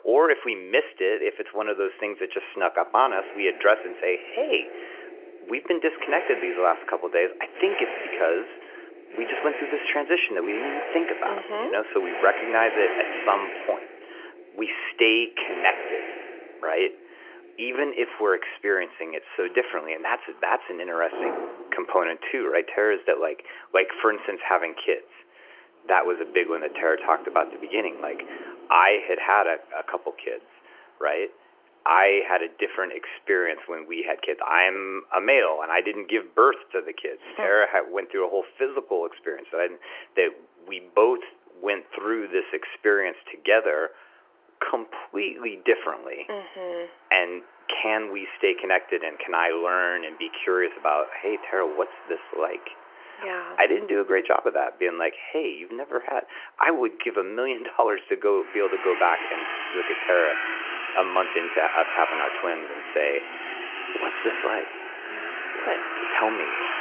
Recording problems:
phone-call audio; nothing above 2.5 kHz
traffic noise; loud; throughout; 8 dB below the speech

